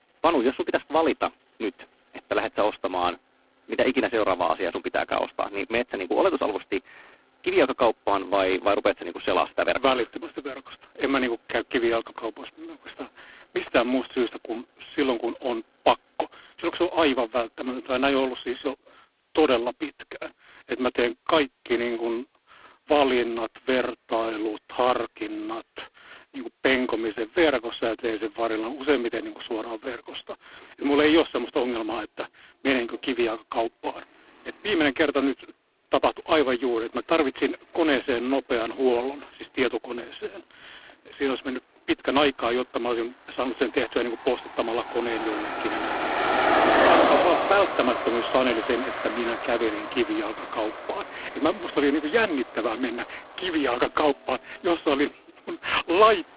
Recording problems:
phone-call audio; poor line; nothing above 4 kHz
traffic noise; loud; throughout; 1 dB below the speech

